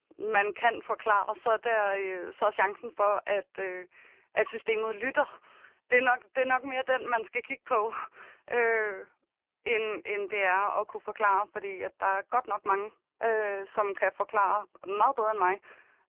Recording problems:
phone-call audio; poor line; nothing above 3 kHz

